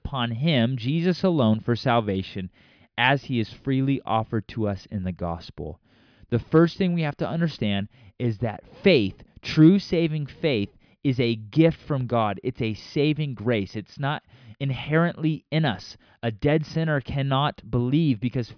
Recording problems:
high frequencies cut off; noticeable; nothing above 5.5 kHz

